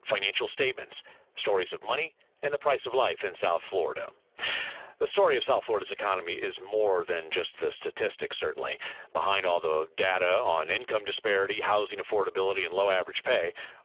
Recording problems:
phone-call audio; poor line; nothing above 3.5 kHz
squashed, flat; heavily

